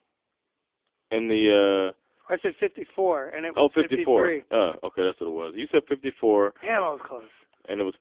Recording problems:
phone-call audio; poor line; nothing above 3.5 kHz

